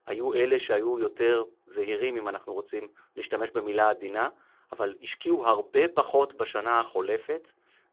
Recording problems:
phone-call audio

